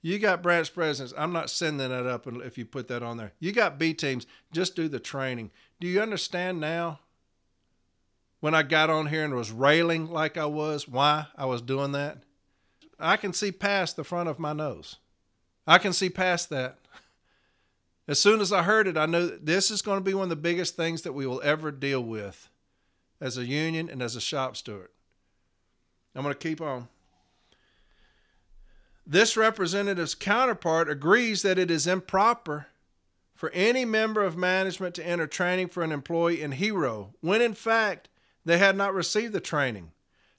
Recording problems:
high frequencies cut off; noticeable; nothing above 8 kHz

